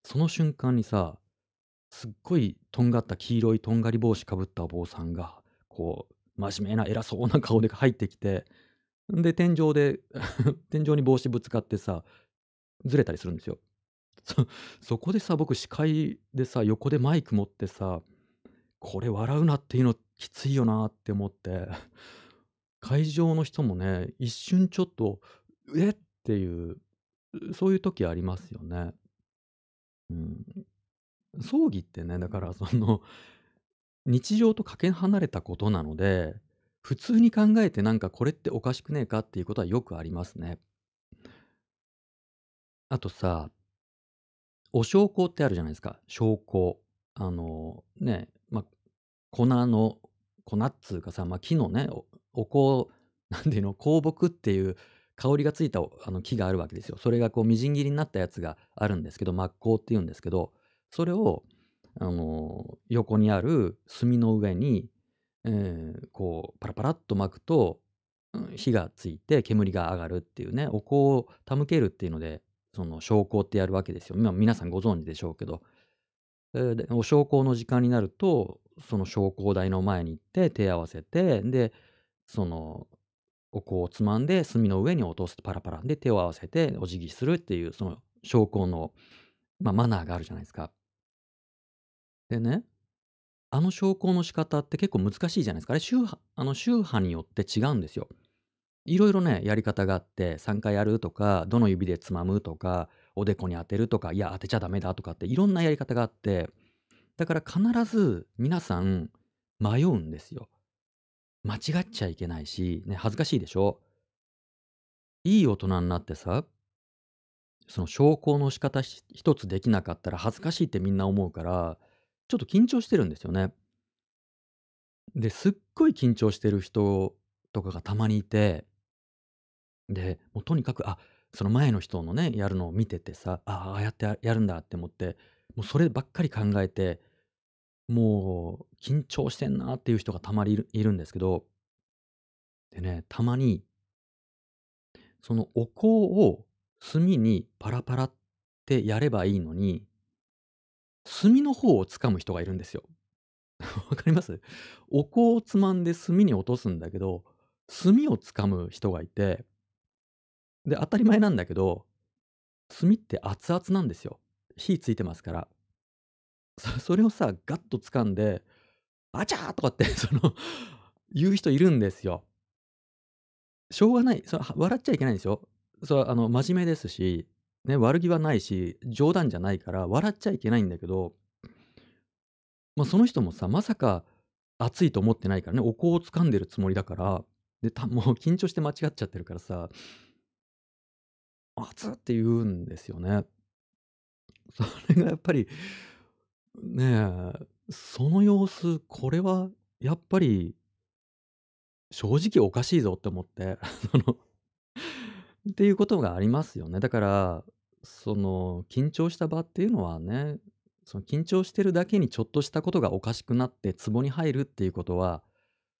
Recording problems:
high frequencies cut off; noticeable; nothing above 8 kHz

